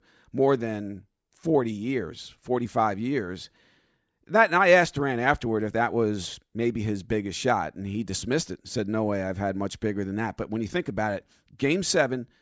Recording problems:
high frequencies cut off; noticeable; nothing above 8 kHz

